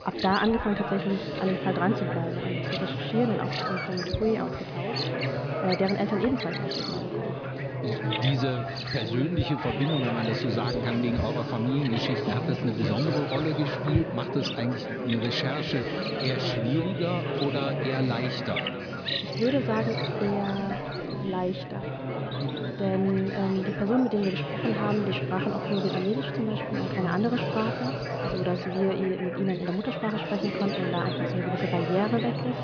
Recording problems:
echo of what is said; noticeable; throughout; 270 ms later, 15 dB below the speech
high frequencies cut off; noticeable; nothing above 5.5 kHz
animal sounds; loud; throughout; 8 dB below the speech
chatter from many people; loud; throughout; 2 dB below the speech

